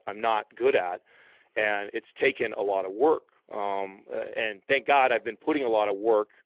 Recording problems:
phone-call audio

